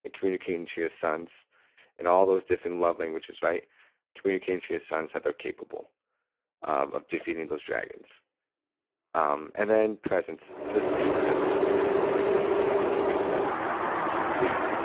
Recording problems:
phone-call audio; poor line
traffic noise; very loud; from 11 s on; 3 dB above the speech

